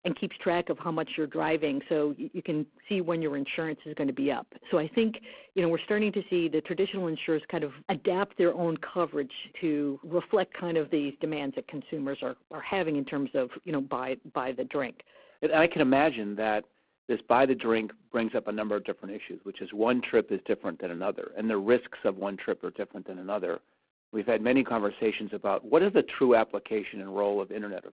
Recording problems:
phone-call audio; poor line

